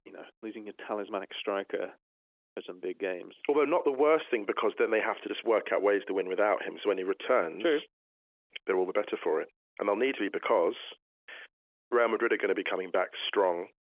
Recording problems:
phone-call audio; nothing above 3.5 kHz

